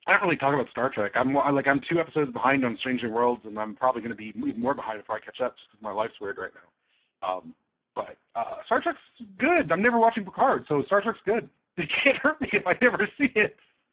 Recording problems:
phone-call audio; poor line

